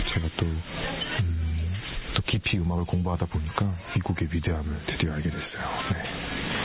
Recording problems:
garbled, watery; badly
high frequencies cut off; severe; nothing above 4 kHz
squashed, flat; heavily
hiss; loud; throughout; 6 dB below the speech

